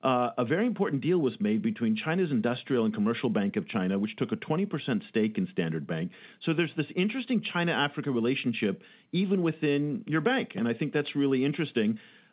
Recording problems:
phone-call audio; nothing above 3.5 kHz

